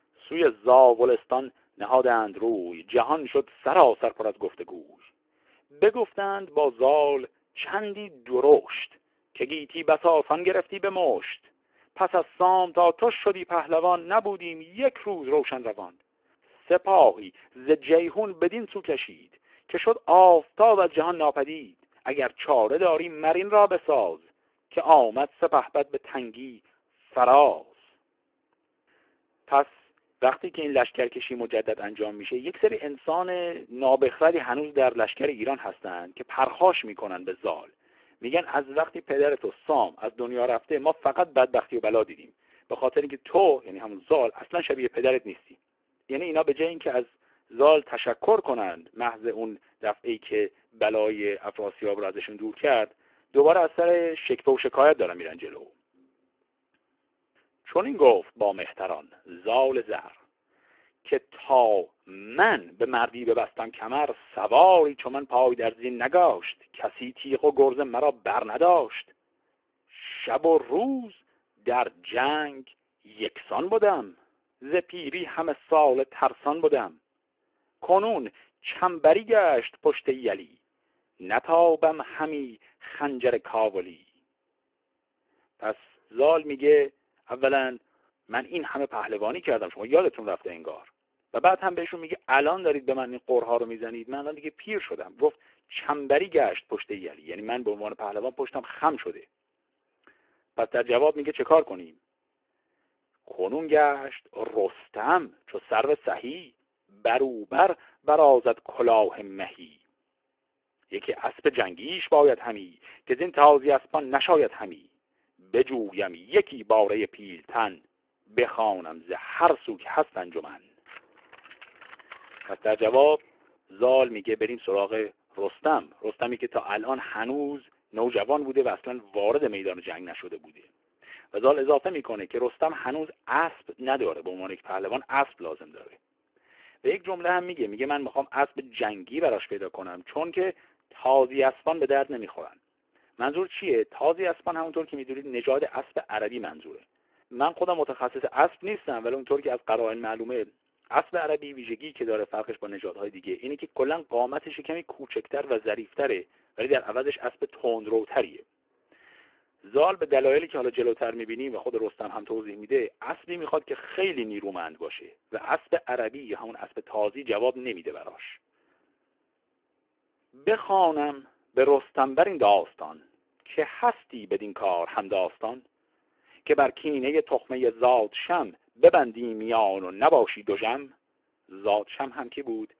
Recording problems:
phone-call audio
jangling keys; faint; from 2:01 to 2:03; peak 20 dB below the speech

